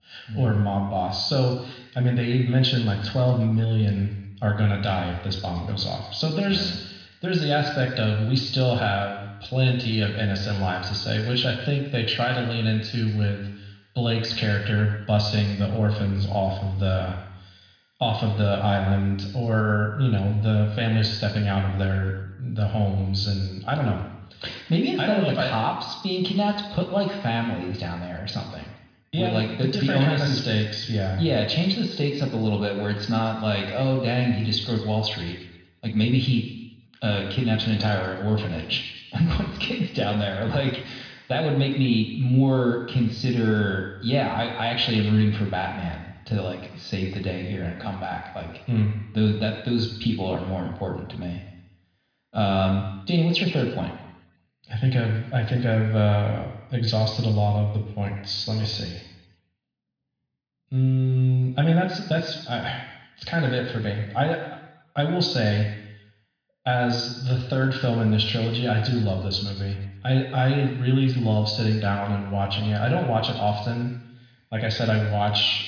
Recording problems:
room echo; noticeable; dies away in 1 s
high frequencies cut off; noticeable; nothing above 5.5 kHz
off-mic speech; somewhat distant

